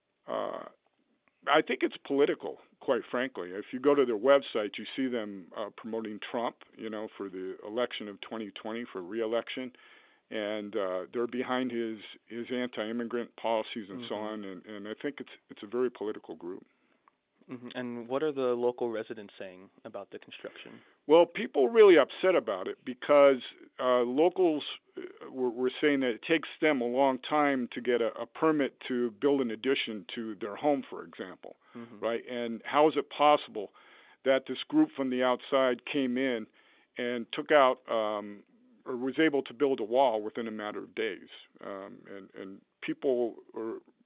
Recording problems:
phone-call audio

